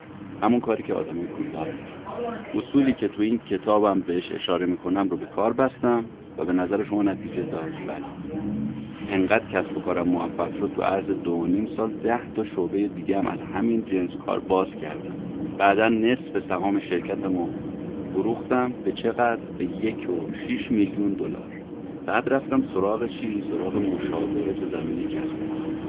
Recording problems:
phone-call audio; poor line; nothing above 3.5 kHz
traffic noise; loud; throughout; 9 dB below the speech

